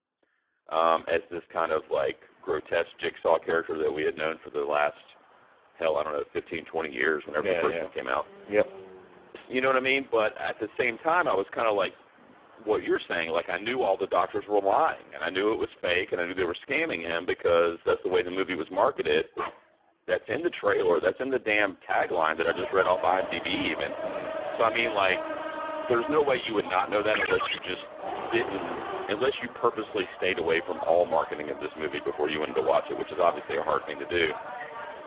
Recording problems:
phone-call audio; poor line
traffic noise; loud; throughout; 10 dB below the speech
dog barking; noticeable; at 19 s; peak 9 dB below the speech
phone ringing; noticeable; at 27 s; peak 3 dB below the speech

